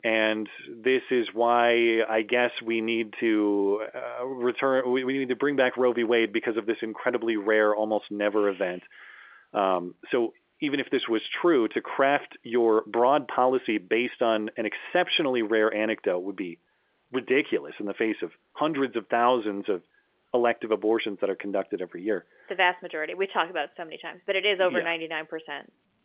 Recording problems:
phone-call audio; nothing above 3.5 kHz

